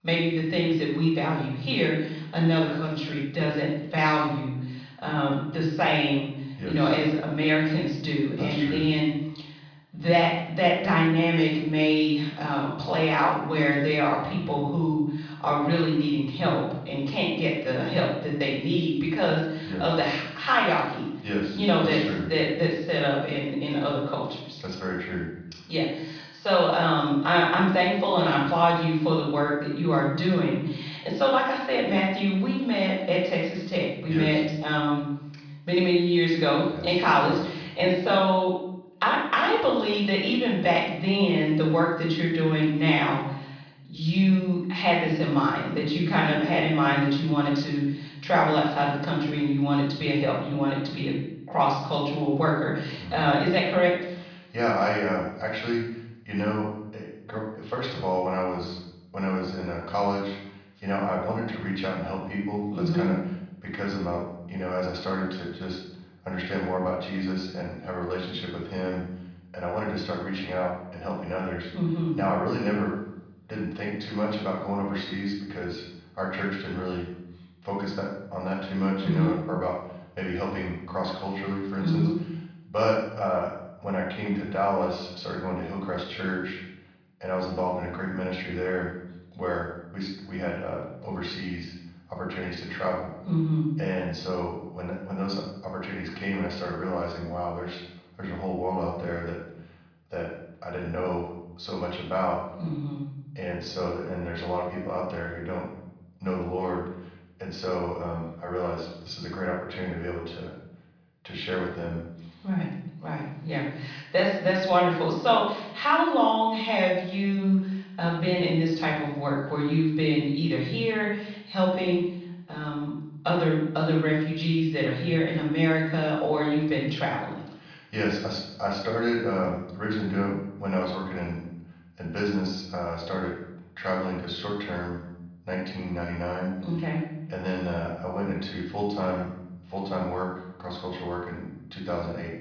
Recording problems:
off-mic speech; far
room echo; noticeable; dies away in 0.7 s
high frequencies cut off; noticeable; nothing above 5.5 kHz

